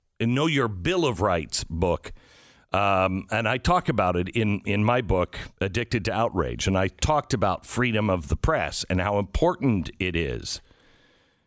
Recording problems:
high frequencies cut off; noticeable; nothing above 8 kHz

